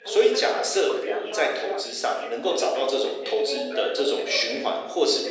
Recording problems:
room echo; noticeable; dies away in 0.9 s
thin; somewhat; fading below 350 Hz
high frequencies cut off; noticeable; nothing above 8 kHz
off-mic speech; somewhat distant
voice in the background; loud; throughout; 10 dB below the speech

